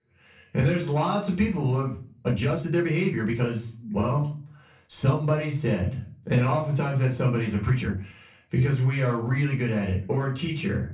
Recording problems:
off-mic speech; far
high frequencies cut off; severe; nothing above 4 kHz
room echo; slight; dies away in 0.3 s
uneven, jittery; strongly; from 2 to 9.5 s

